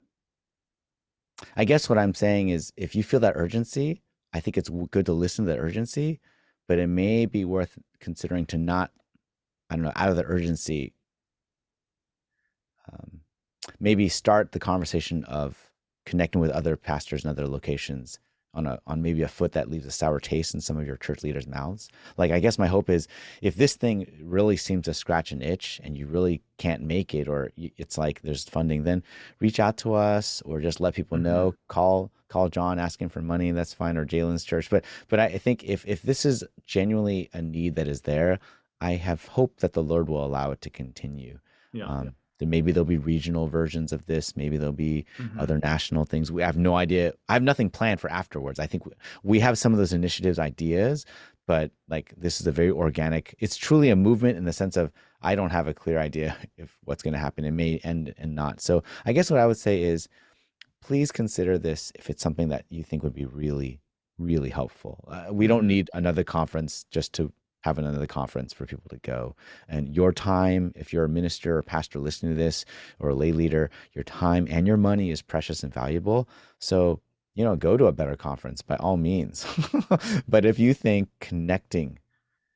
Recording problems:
high frequencies cut off; noticeable; nothing above 8 kHz

